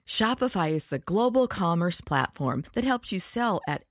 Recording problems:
high frequencies cut off; severe; nothing above 4 kHz

